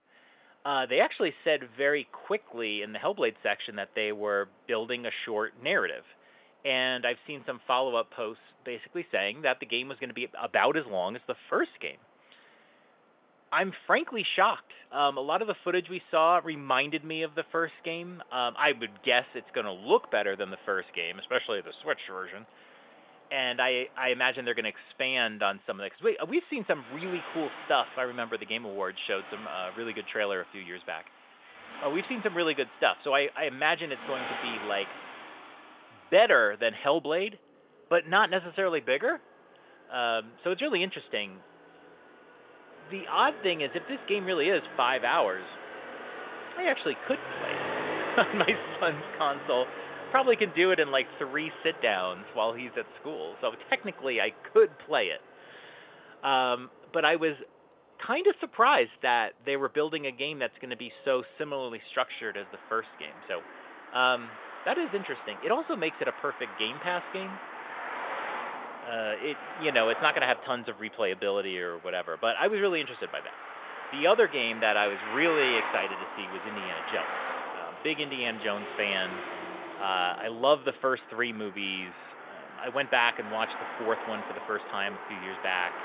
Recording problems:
phone-call audio; nothing above 3.5 kHz
traffic noise; noticeable; throughout; 10 dB below the speech

